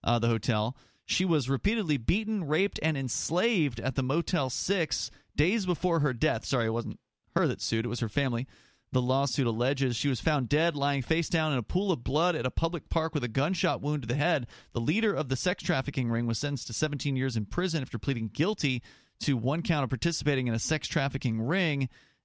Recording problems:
high frequencies cut off; noticeable; nothing above 8 kHz

